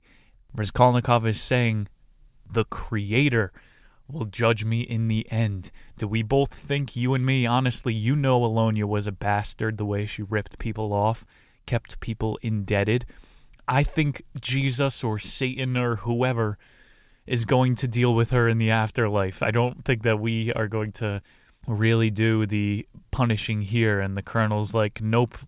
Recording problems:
high frequencies cut off; severe; nothing above 4 kHz

